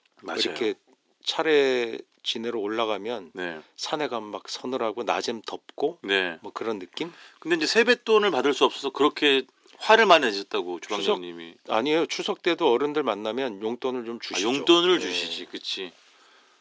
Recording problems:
thin; somewhat; fading below 350 Hz
high frequencies cut off; noticeable; nothing above 8 kHz

